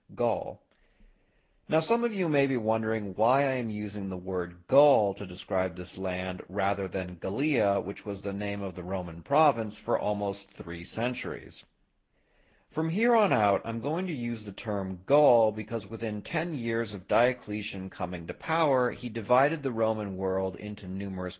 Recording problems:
high frequencies cut off; severe; nothing above 4 kHz
garbled, watery; slightly

